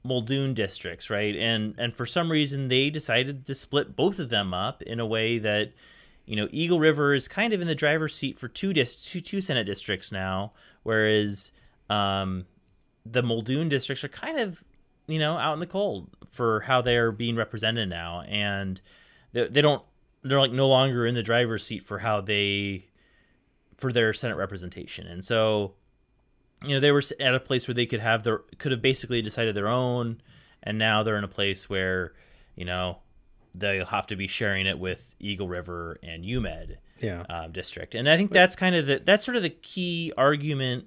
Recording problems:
high frequencies cut off; severe; nothing above 4 kHz

